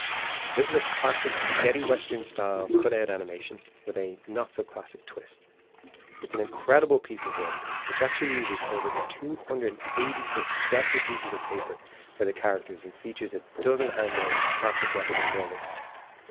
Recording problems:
phone-call audio; poor line
household noises; very loud; throughout; 1 dB above the speech

